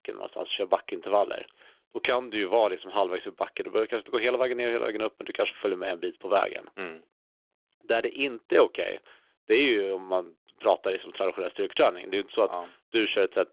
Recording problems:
phone-call audio

